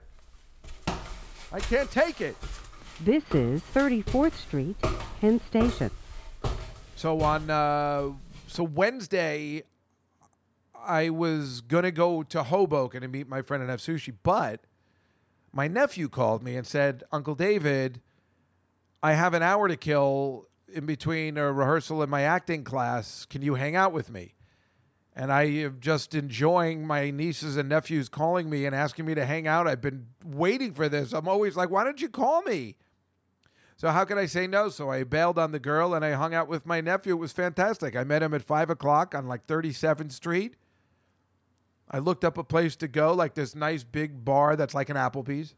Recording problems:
high frequencies cut off; noticeable; nothing above 8 kHz
footsteps; noticeable; from 0.5 to 8.5 s; peak 5 dB below the speech

